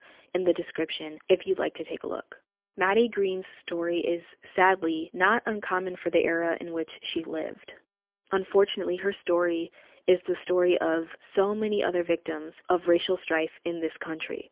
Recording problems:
phone-call audio; poor line; nothing above 3.5 kHz

